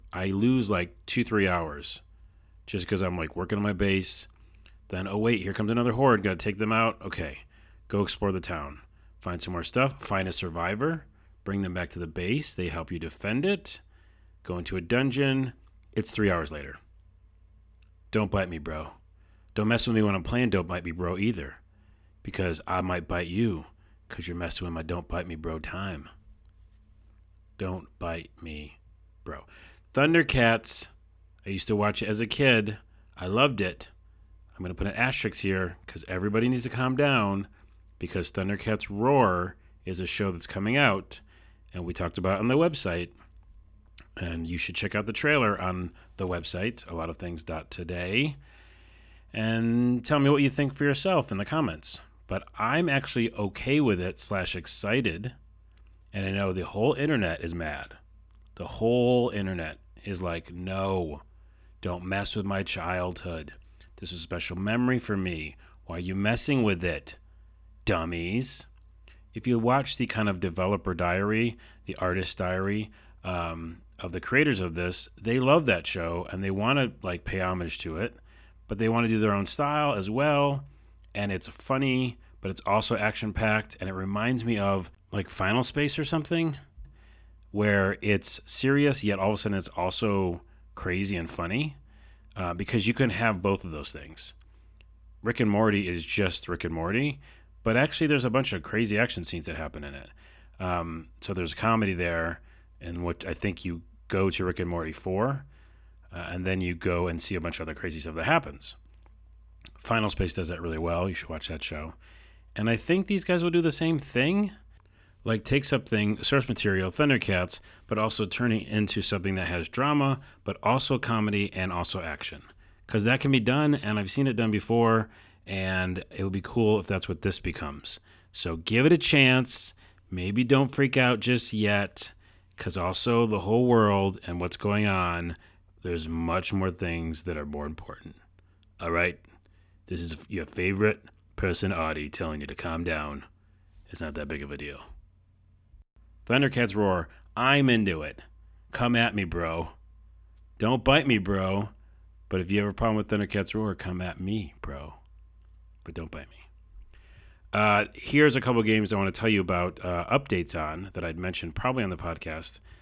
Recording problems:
high frequencies cut off; severe; nothing above 4 kHz

